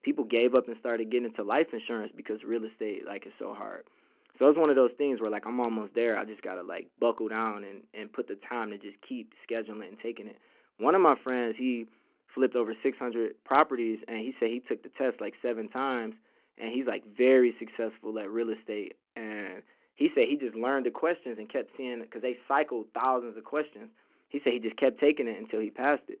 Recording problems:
phone-call audio

